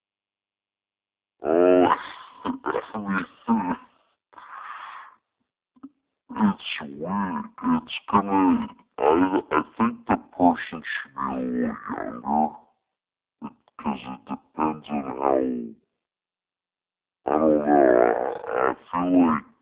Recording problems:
phone-call audio; poor line
wrong speed and pitch; too slow and too low; 0.5 times normal speed

